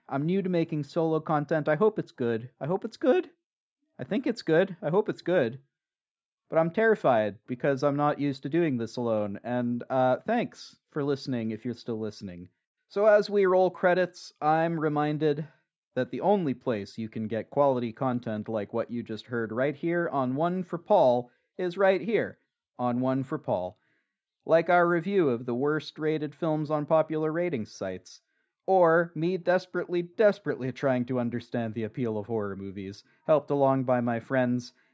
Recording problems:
high frequencies cut off; noticeable; nothing above 8 kHz
muffled; very slightly; fading above 2 kHz

